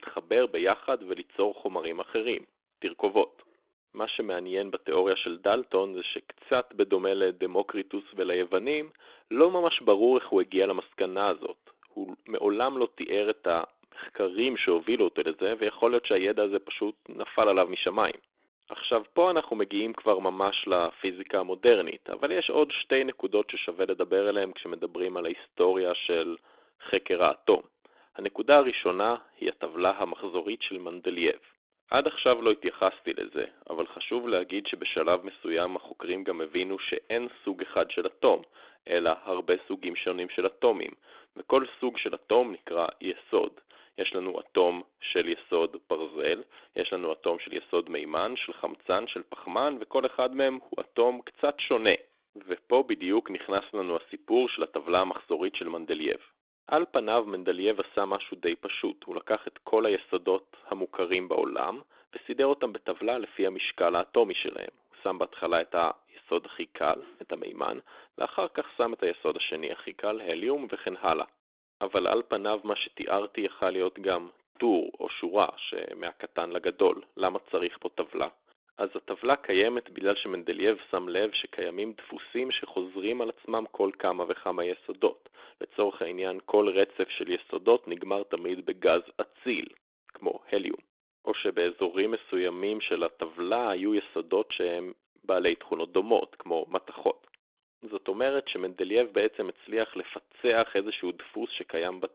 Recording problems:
phone-call audio; nothing above 3.5 kHz

